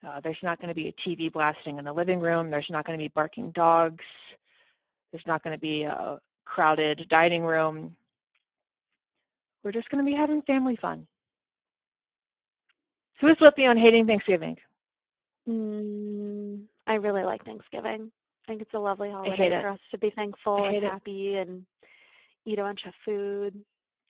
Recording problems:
phone-call audio; poor line

